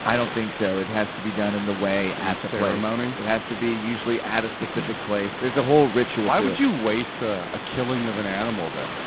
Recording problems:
phone-call audio; poor line; nothing above 4 kHz
hiss; loud; throughout; 7 dB below the speech

